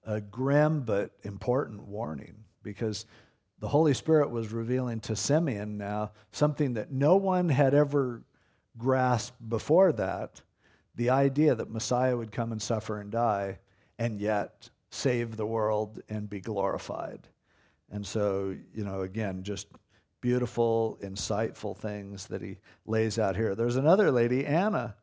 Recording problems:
high frequencies cut off; noticeable; nothing above 8 kHz

